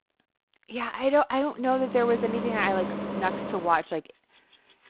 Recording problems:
phone-call audio; poor line; nothing above 4 kHz
traffic noise; loud; from 2 s on; 7 dB below the speech

